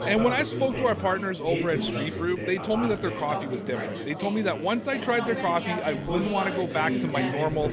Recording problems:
high frequencies cut off; severe; nothing above 4 kHz
chatter from many people; loud; throughout; 4 dB below the speech

